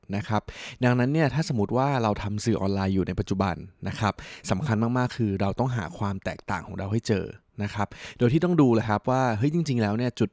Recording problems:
high frequencies cut off; noticeable; nothing above 8 kHz

